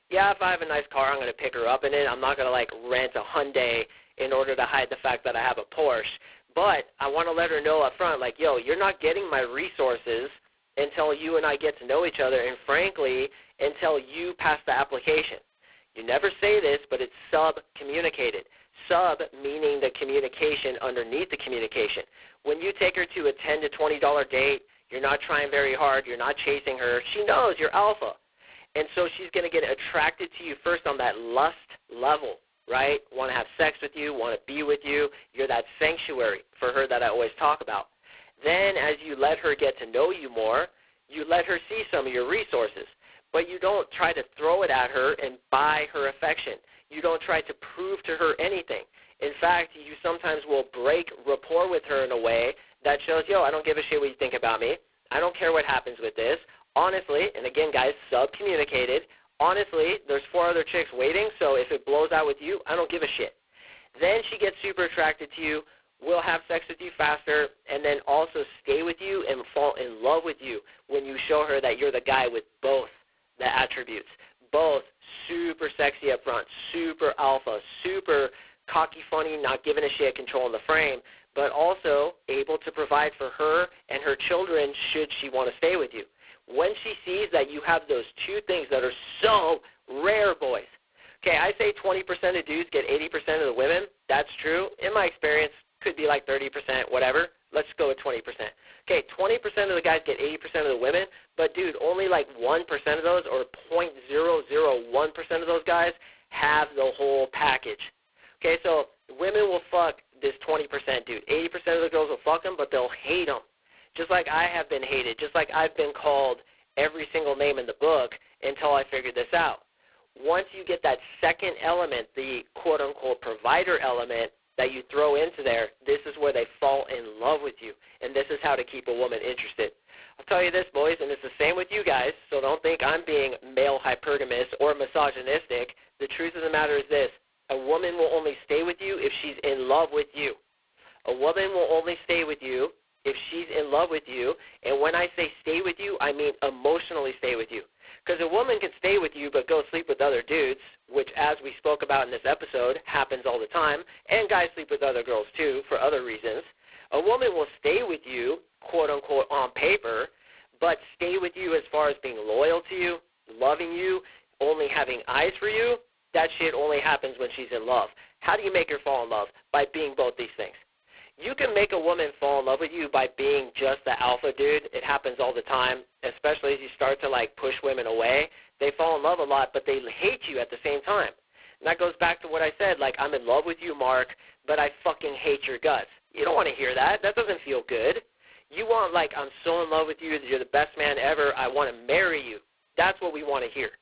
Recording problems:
phone-call audio; poor line; nothing above 4 kHz

